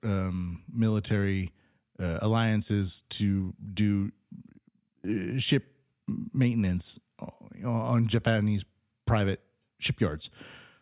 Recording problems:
high frequencies cut off; severe; nothing above 4 kHz

